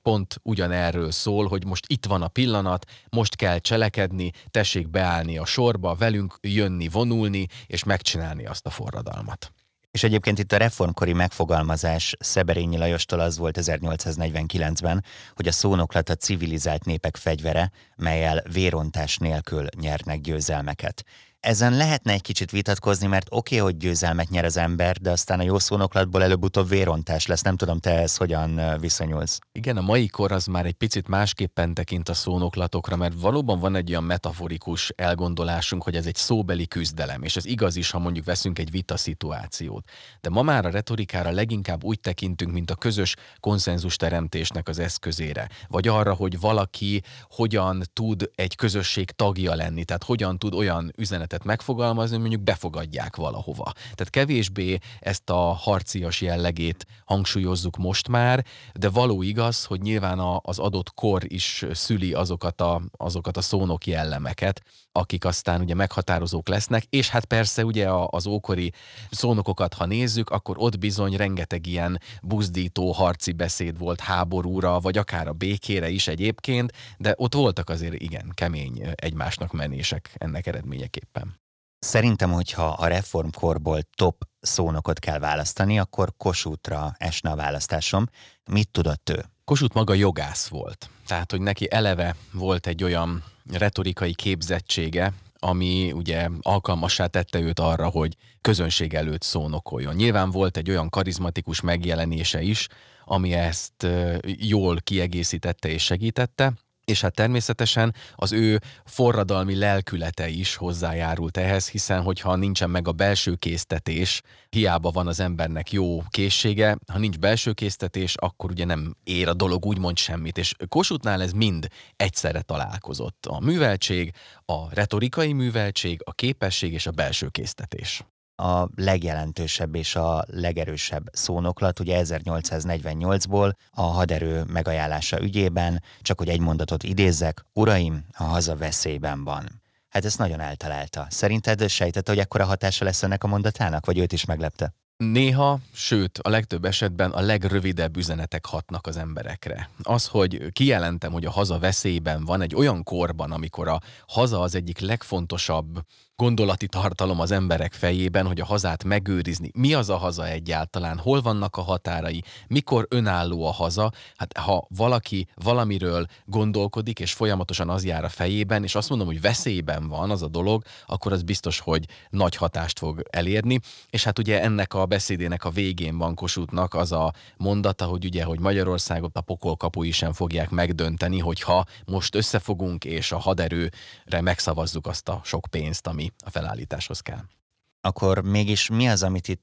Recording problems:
high frequencies cut off; noticeable; nothing above 8 kHz

